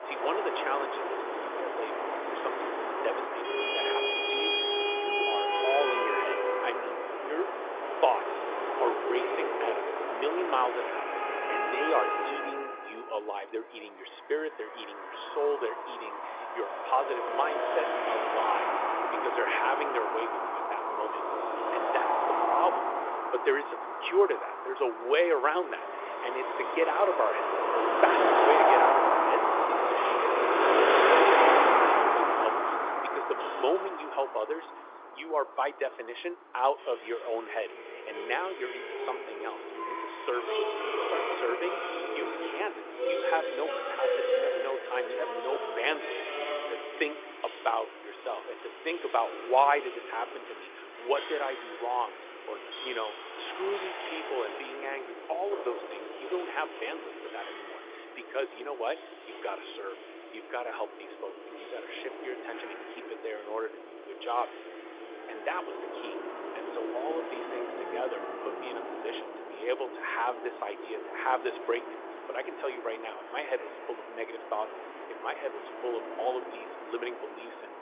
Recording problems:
phone-call audio; nothing above 3.5 kHz
traffic noise; very loud; throughout; 3 dB above the speech

